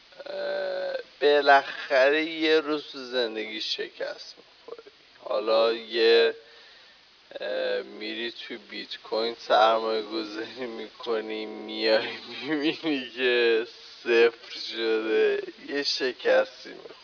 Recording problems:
thin; very; fading below 350 Hz
wrong speed, natural pitch; too slow; 0.5 times normal speed
high frequencies cut off; noticeable; nothing above 5.5 kHz
hiss; faint; throughout; 25 dB below the speech

